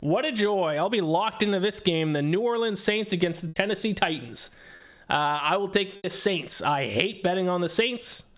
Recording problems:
high frequencies cut off; severe; nothing above 4 kHz
squashed, flat; heavily
choppy; occasionally; at 6 s; 2% of the speech affected

